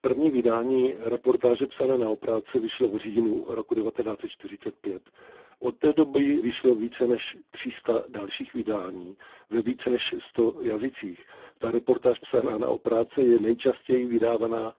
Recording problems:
phone-call audio; poor line; nothing above 3 kHz

